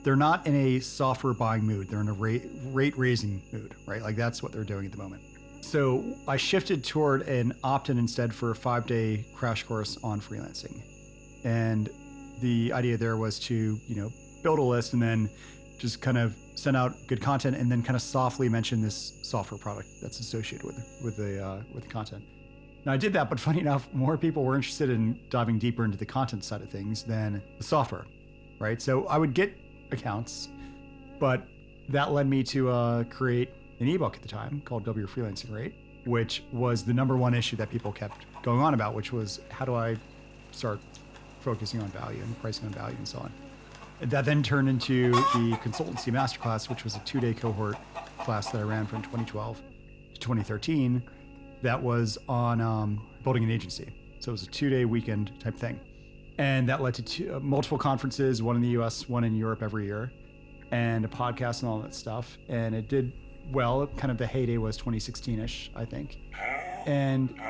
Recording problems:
high frequencies cut off; noticeable; nothing above 8 kHz
animal sounds; noticeable; throughout; 10 dB below the speech
electrical hum; faint; throughout; 50 Hz, 20 dB below the speech

